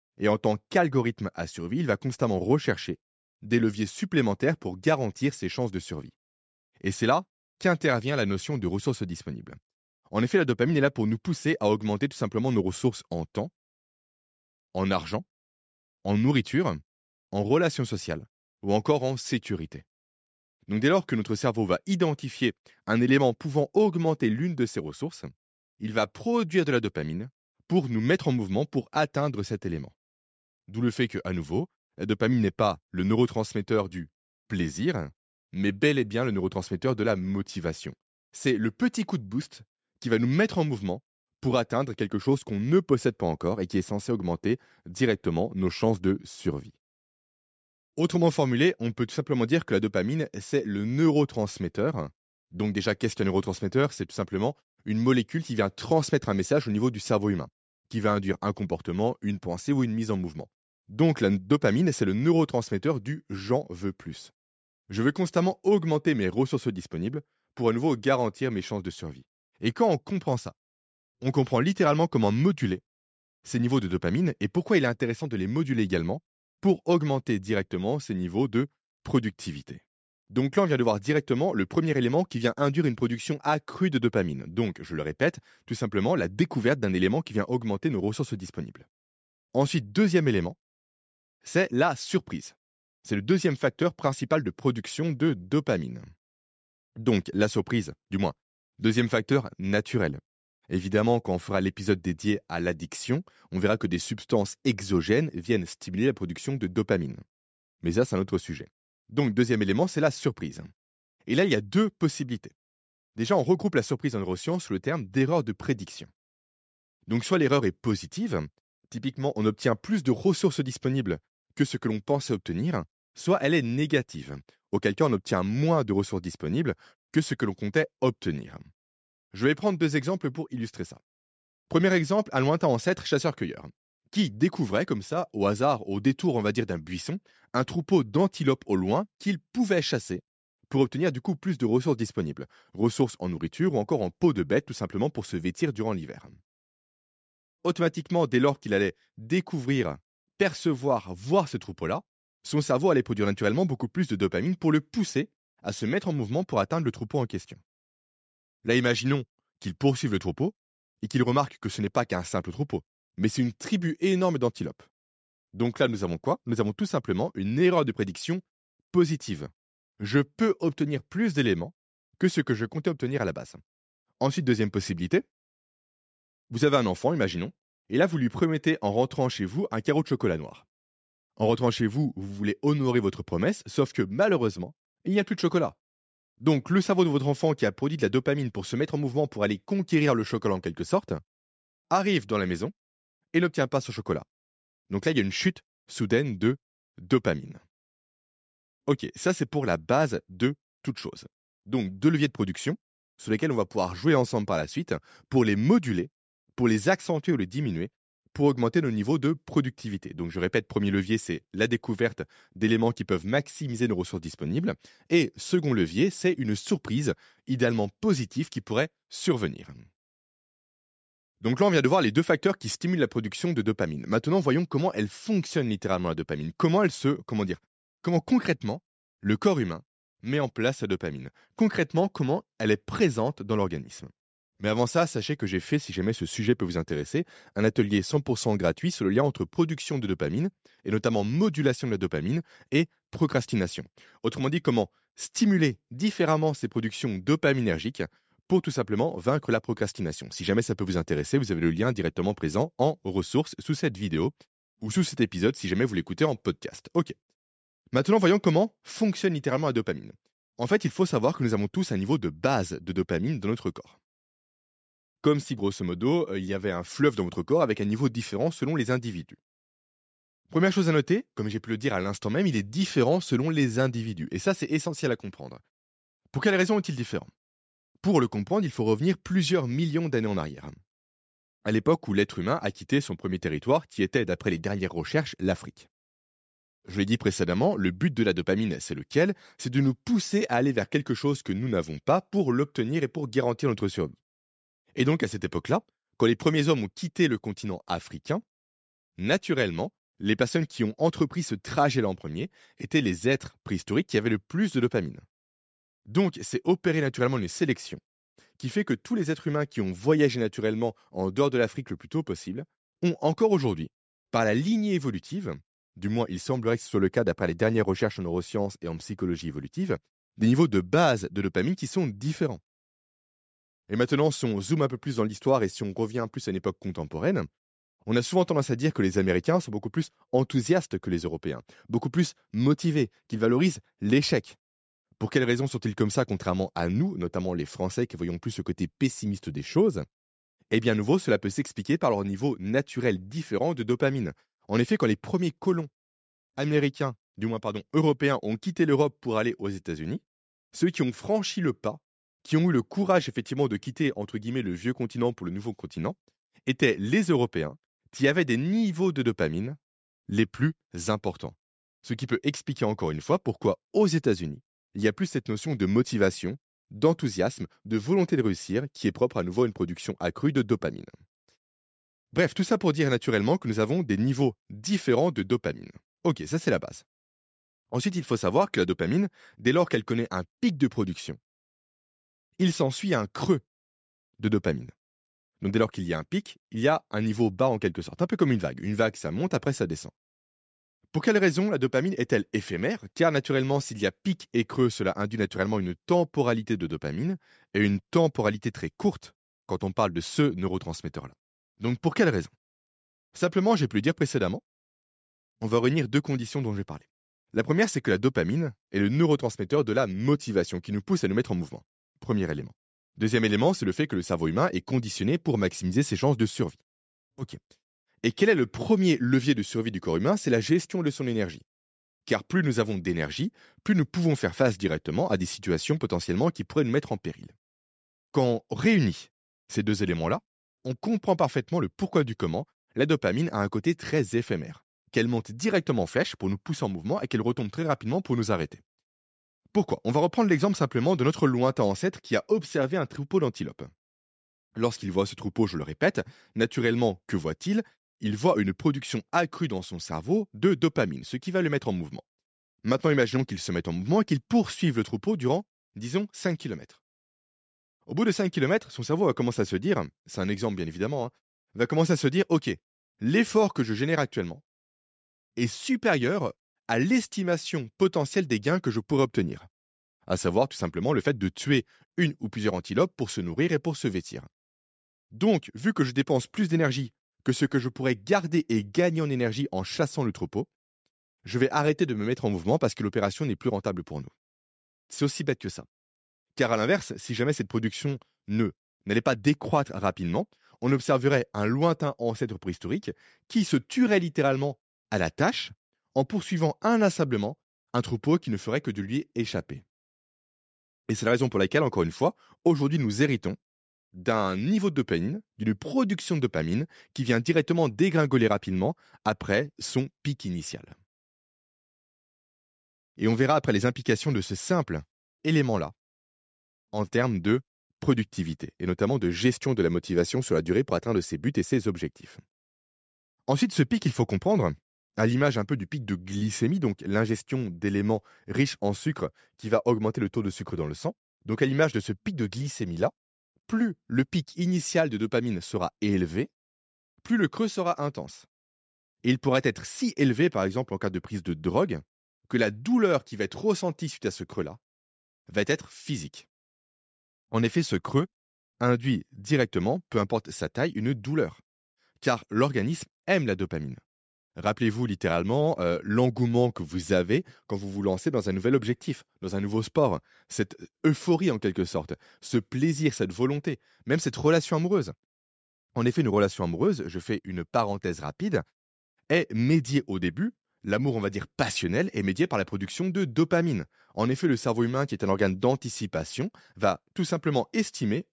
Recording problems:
high frequencies cut off; noticeable; nothing above 8 kHz

